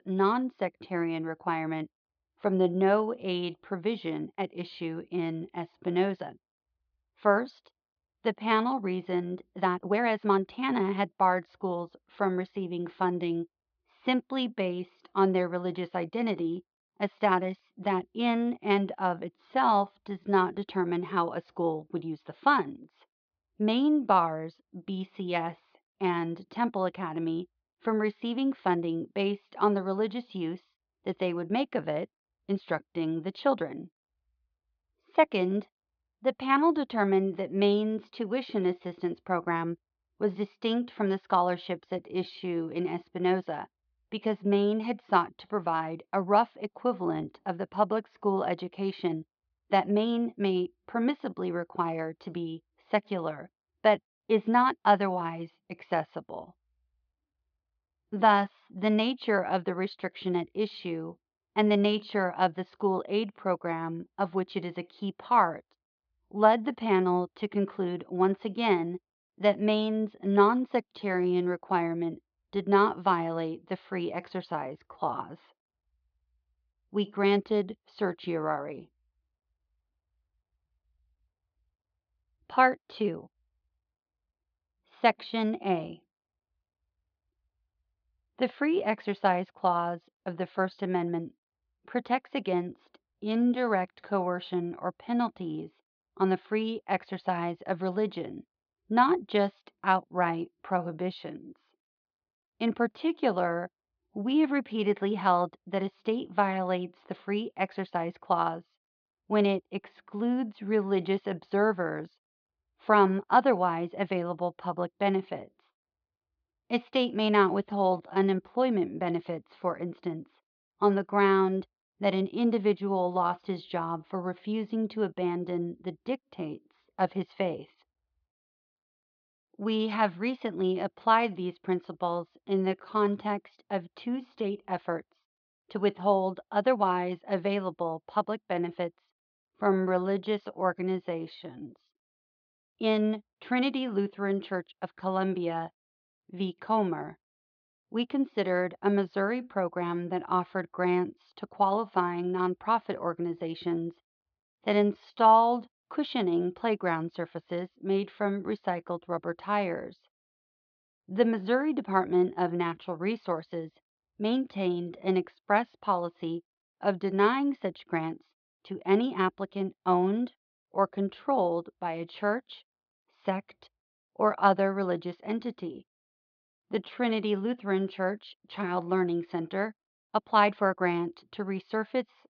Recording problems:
muffled; slightly; fading above 4 kHz
high frequencies cut off; noticeable; nothing above 5.5 kHz
uneven, jittery; strongly; from 9.5 s to 3:01

